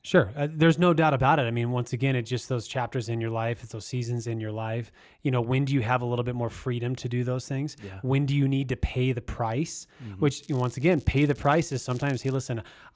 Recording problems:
high frequencies cut off; noticeable; nothing above 8 kHz
crackling; faint; from 10 to 12 s; 25 dB below the speech

